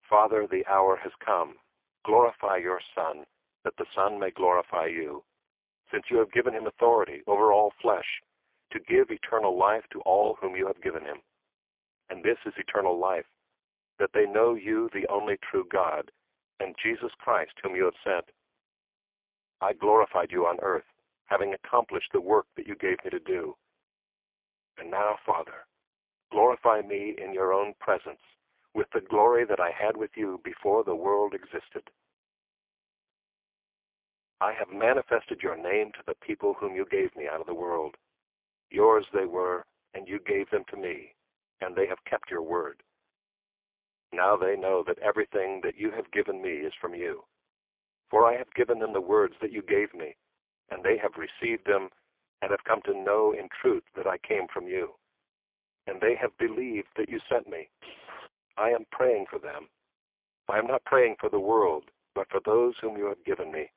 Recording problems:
phone-call audio; poor line; nothing above 3 kHz
jangling keys; faint; at 58 s; peak 15 dB below the speech

